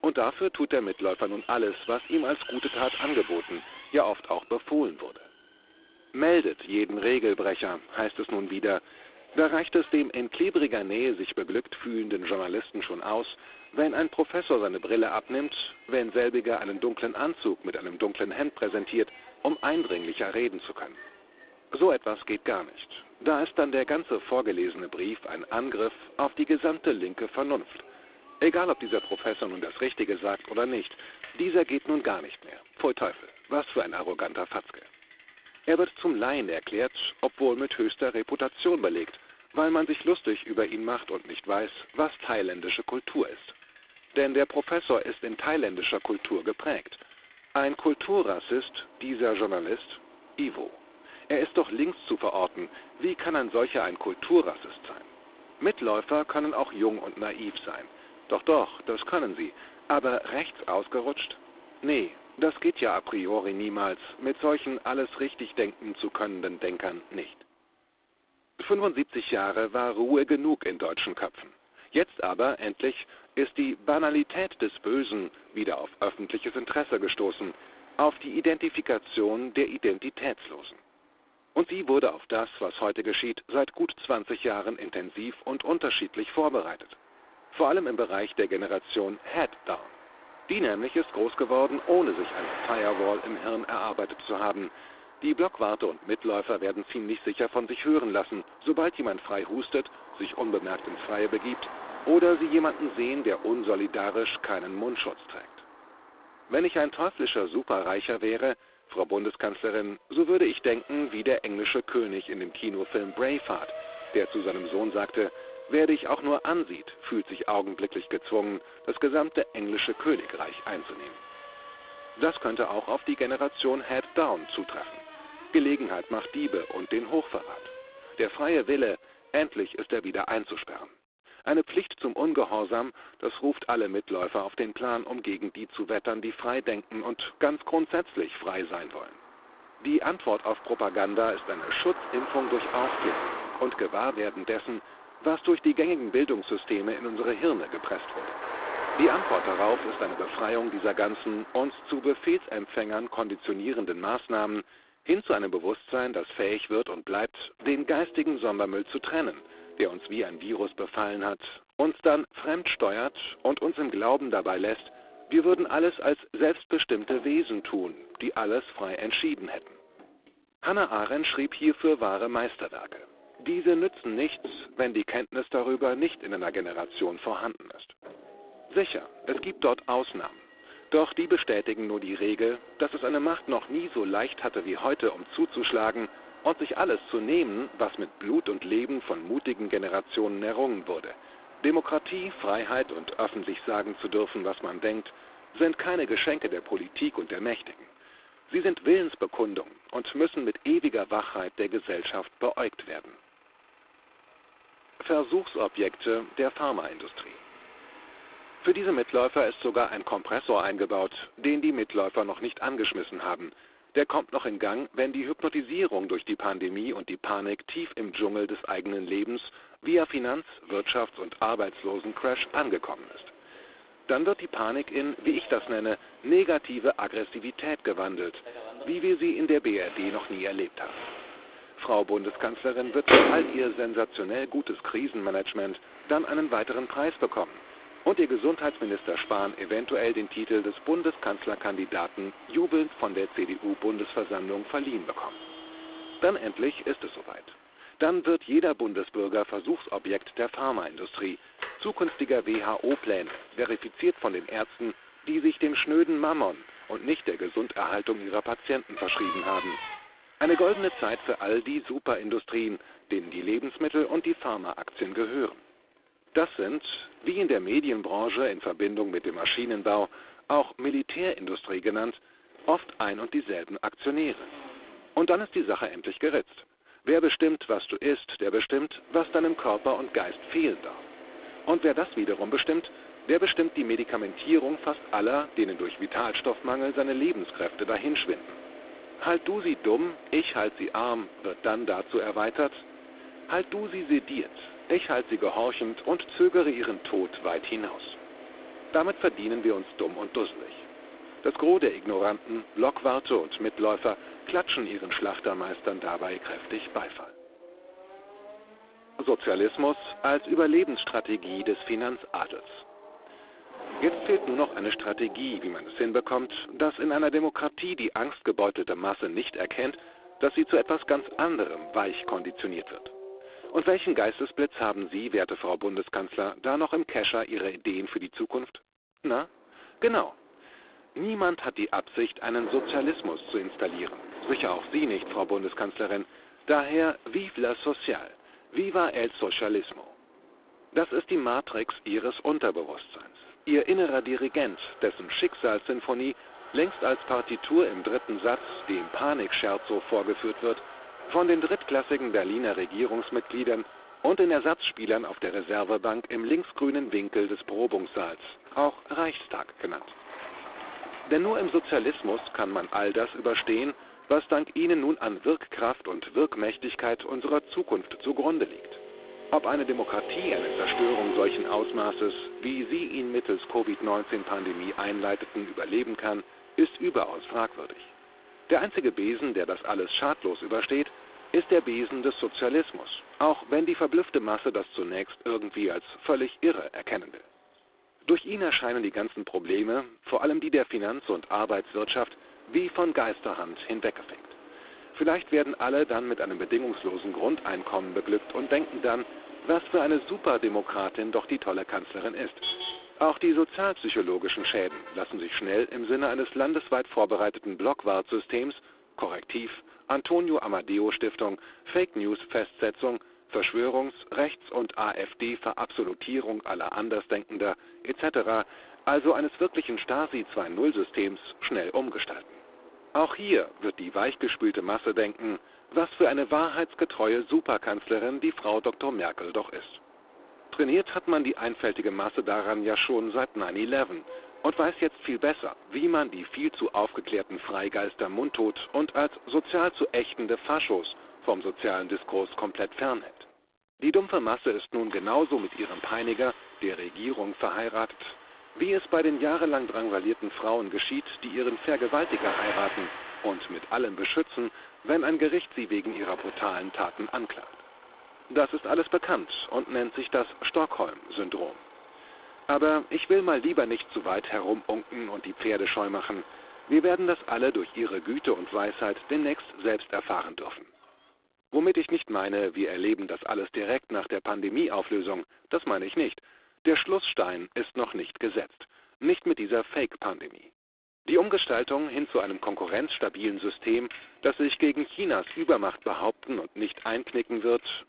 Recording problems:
phone-call audio; poor line; nothing above 3.5 kHz
traffic noise; noticeable; throughout; 15 dB below the speech

